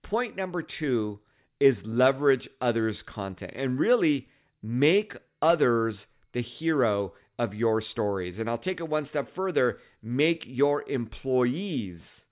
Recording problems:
high frequencies cut off; severe; nothing above 4 kHz

